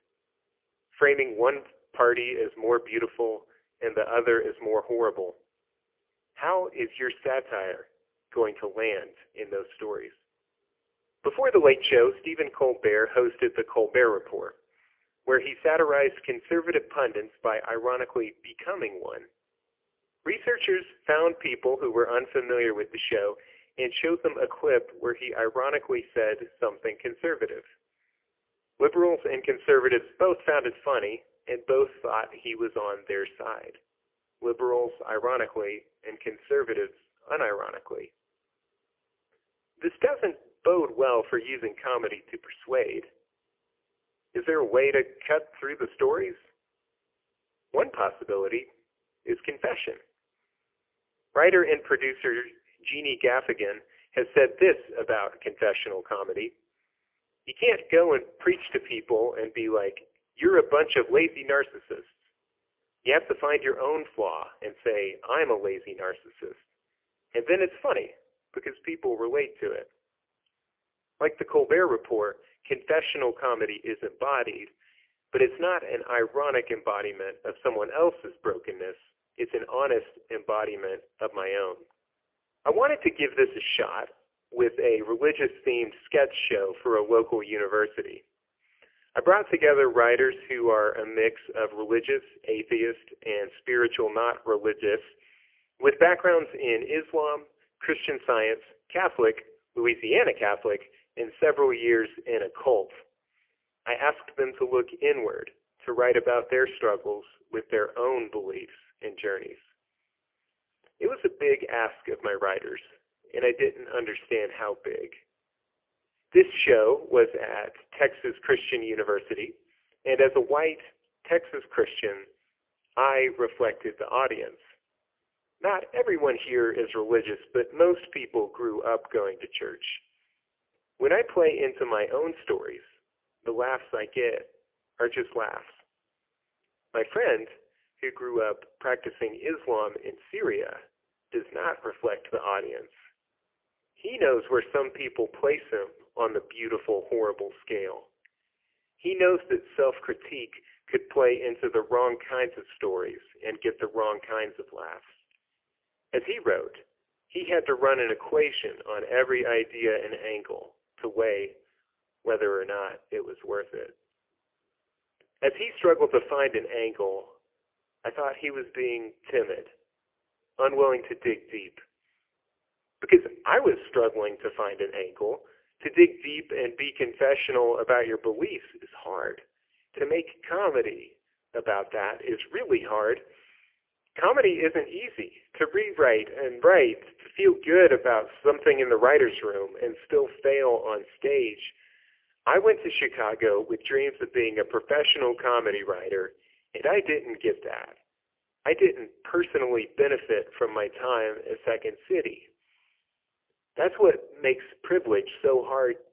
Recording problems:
phone-call audio; poor line; nothing above 3 kHz

